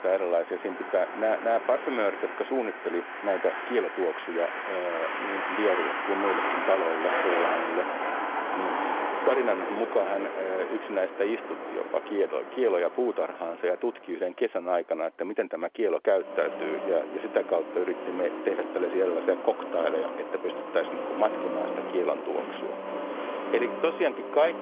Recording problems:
phone-call audio; nothing above 3.5 kHz
traffic noise; loud; throughout; 4 dB below the speech

